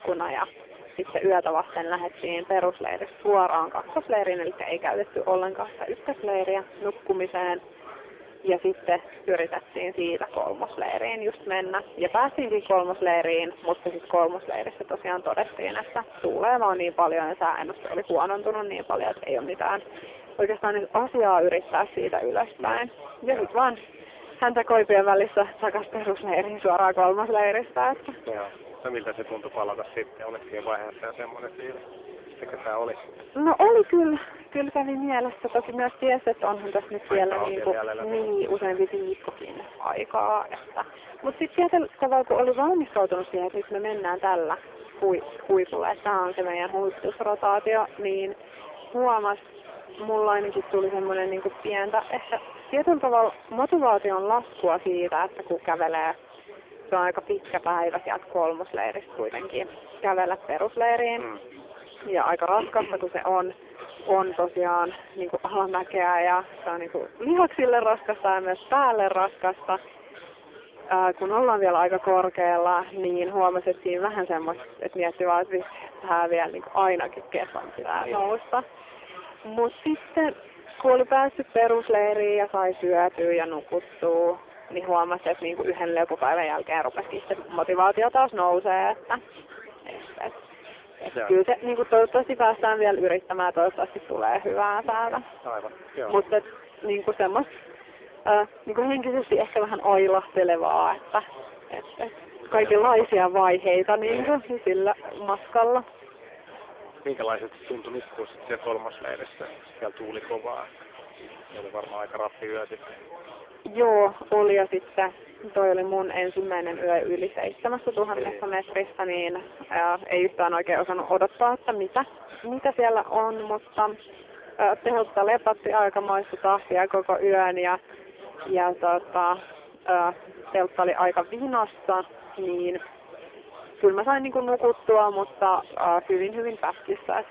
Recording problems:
phone-call audio; poor line
distortion; slight; 15 dB below the speech
murmuring crowd; noticeable; throughout; 20 dB below the speech

